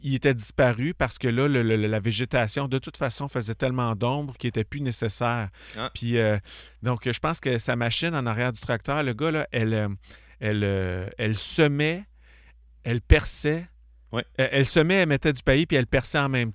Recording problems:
high frequencies cut off; severe; nothing above 4 kHz

